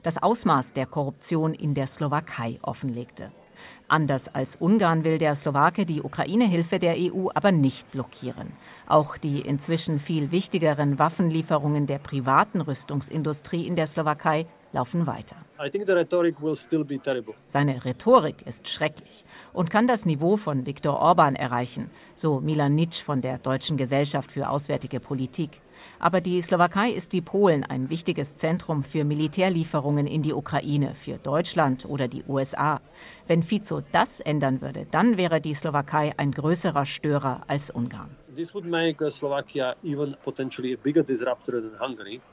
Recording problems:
high frequencies cut off; severe; nothing above 4 kHz
murmuring crowd; faint; throughout; 30 dB below the speech

